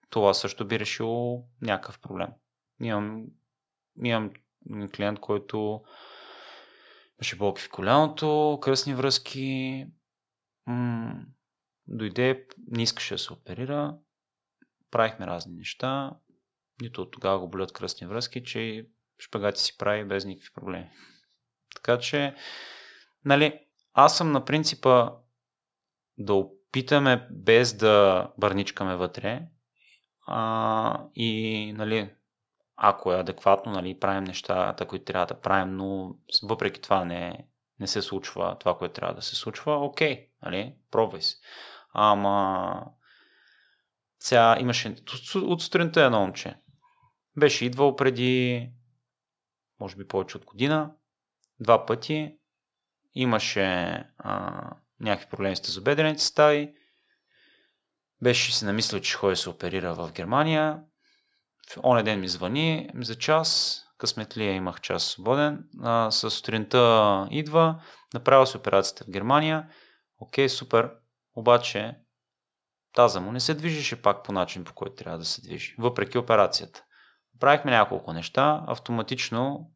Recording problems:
high frequencies cut off; noticeable; nothing above 8 kHz

